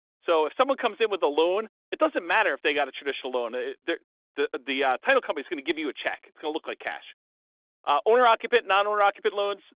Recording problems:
phone-call audio; nothing above 3.5 kHz

